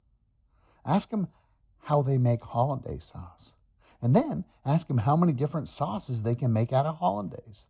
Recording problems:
high frequencies cut off; severe; nothing above 4 kHz

